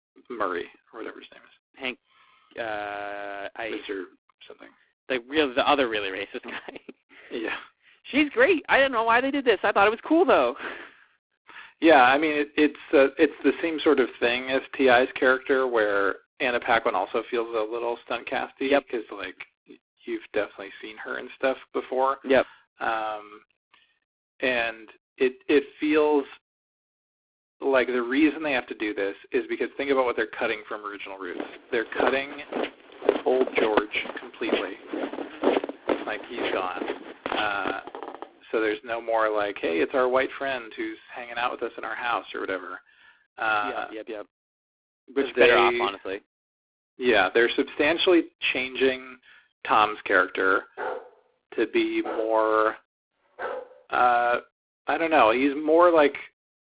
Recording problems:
phone-call audio; poor line
footsteps; noticeable; from 31 to 38 s; peak 1 dB below the speech
dog barking; noticeable; from 51 to 54 s; peak 9 dB below the speech

